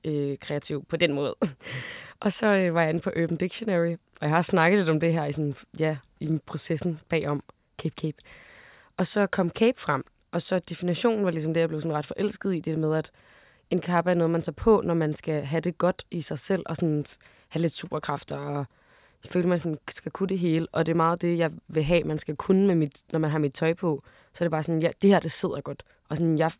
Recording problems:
high frequencies cut off; severe; nothing above 4 kHz

